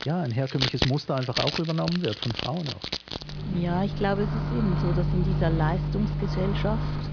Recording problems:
high frequencies cut off; noticeable; nothing above 5.5 kHz
household noises; loud; throughout; as loud as the speech
hiss; faint; throughout; 25 dB below the speech

